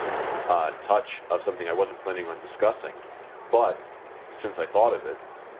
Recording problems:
muffled; very; fading above 2 kHz
phone-call audio
wind noise on the microphone; occasional gusts; 10 dB below the speech

